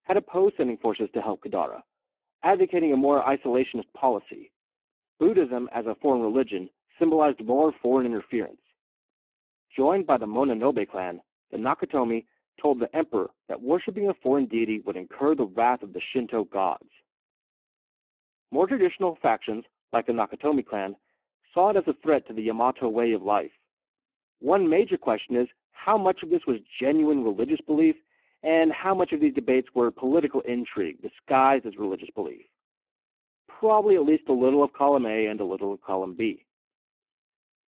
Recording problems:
phone-call audio; poor line

